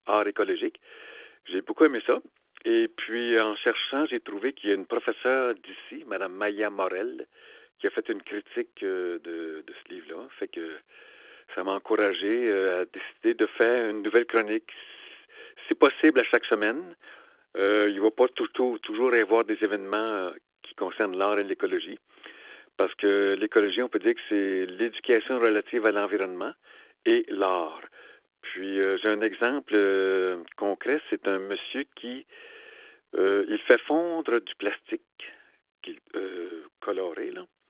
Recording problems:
phone-call audio; nothing above 3.5 kHz

